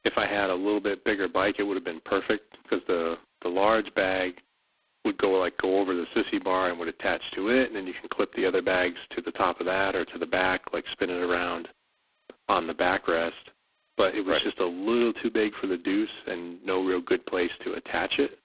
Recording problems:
phone-call audio; poor line; nothing above 4 kHz

